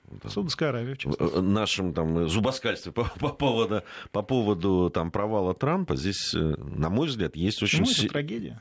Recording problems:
high frequencies cut off; noticeable; nothing above 8 kHz

